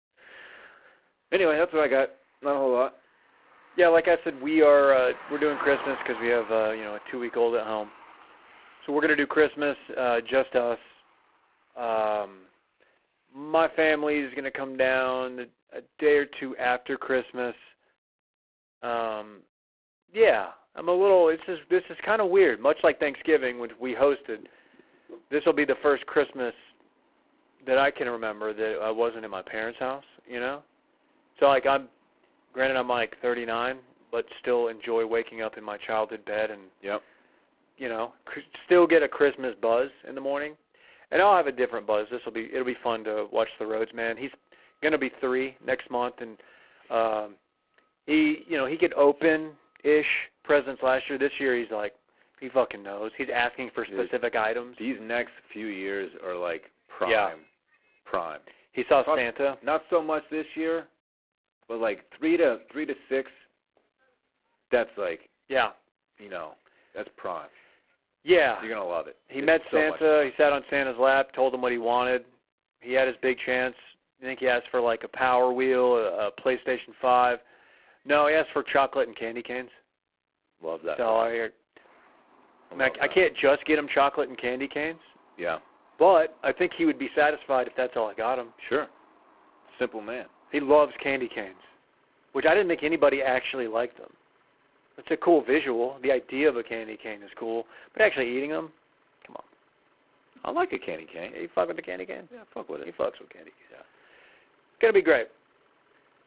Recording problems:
phone-call audio; poor line; nothing above 4 kHz
traffic noise; faint; throughout; 25 dB below the speech

